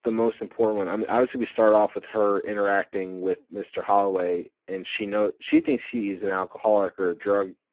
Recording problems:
phone-call audio; poor line

